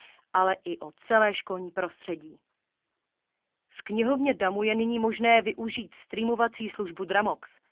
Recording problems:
phone-call audio; poor line; nothing above 3 kHz

